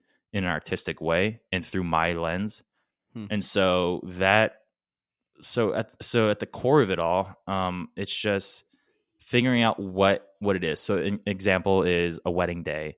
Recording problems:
high frequencies cut off; severe; nothing above 4 kHz

